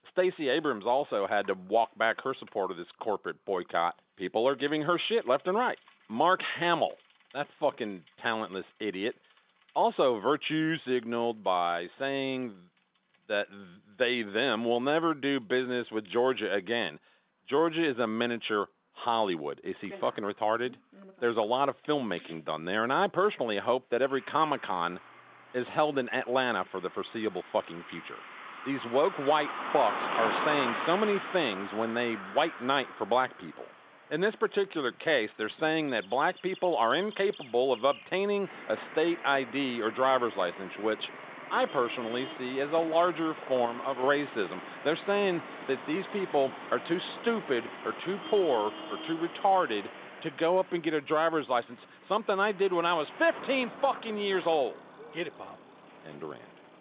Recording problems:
phone-call audio; nothing above 3.5 kHz
traffic noise; noticeable; throughout; 10 dB below the speech

